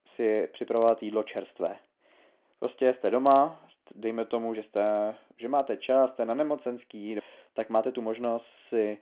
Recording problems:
phone-call audio

